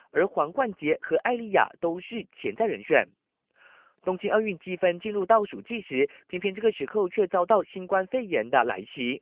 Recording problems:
phone-call audio; nothing above 3 kHz

